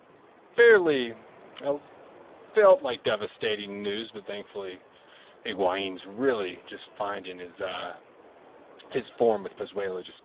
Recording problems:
phone-call audio; poor line
wind in the background; faint; throughout; 25 dB below the speech

